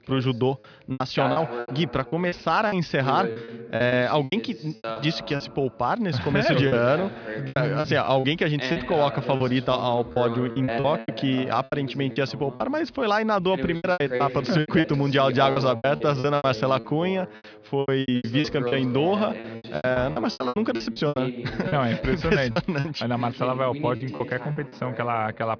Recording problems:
high frequencies cut off; noticeable; nothing above 5.5 kHz
voice in the background; loud; throughout; 10 dB below the speech
choppy; very; 12% of the speech affected

